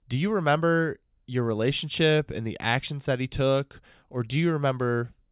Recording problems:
high frequencies cut off; severe; nothing above 4 kHz

